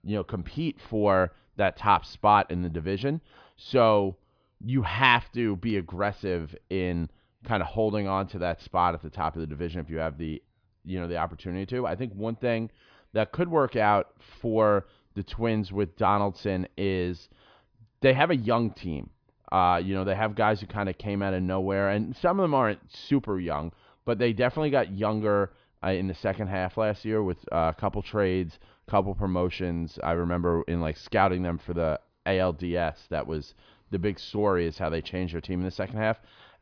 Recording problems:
high frequencies cut off; noticeable; nothing above 5.5 kHz

